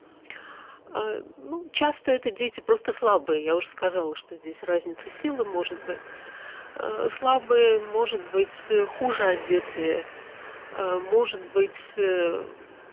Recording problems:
phone-call audio; poor line; nothing above 3 kHz
traffic noise; noticeable; throughout; 20 dB below the speech

